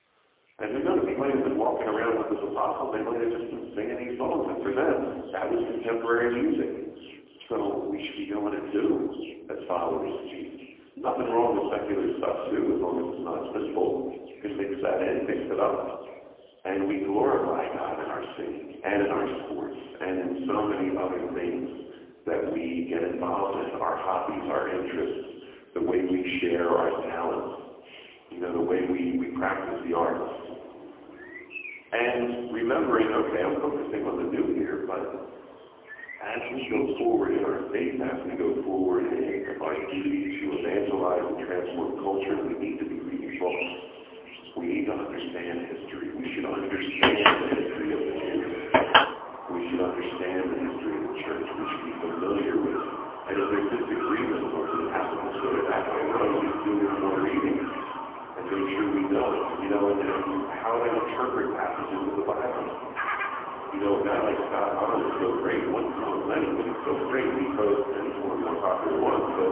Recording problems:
phone-call audio; poor line; nothing above 3 kHz
room echo; noticeable; dies away in 1 s
off-mic speech; somewhat distant
animal sounds; loud; throughout; 4 dB below the speech

